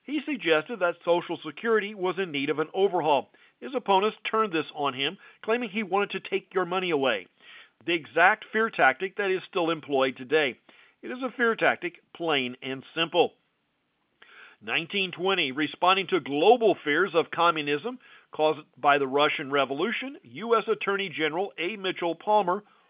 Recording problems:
phone-call audio; nothing above 3.5 kHz

